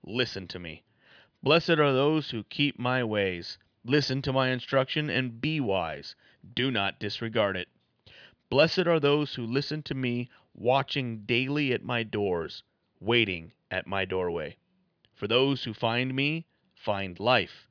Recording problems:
high frequencies cut off; noticeable; nothing above 5.5 kHz

